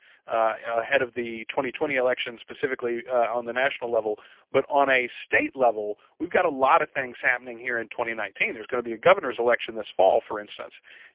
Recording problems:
phone-call audio; poor line; nothing above 3.5 kHz

